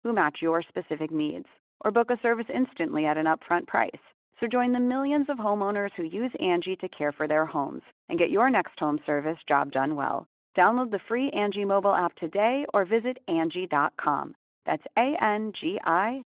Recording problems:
muffled; very; fading above 3.5 kHz
phone-call audio

